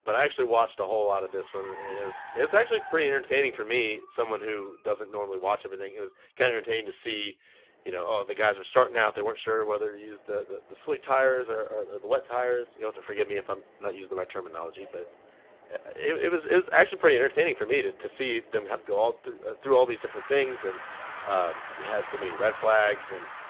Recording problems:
phone-call audio; poor line
traffic noise; noticeable; throughout; 15 dB below the speech

